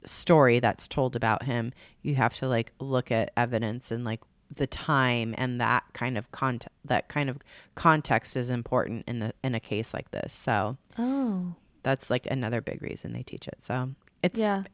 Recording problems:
high frequencies cut off; severe; nothing above 4 kHz

